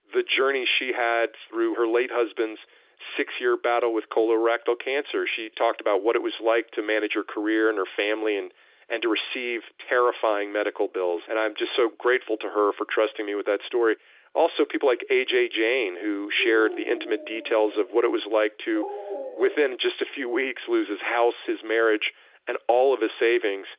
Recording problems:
phone-call audio; nothing above 3.5 kHz
dog barking; noticeable; from 16 to 20 s; peak 9 dB below the speech

